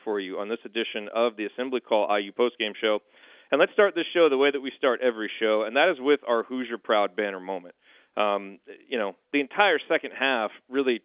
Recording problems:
phone-call audio; nothing above 3.5 kHz

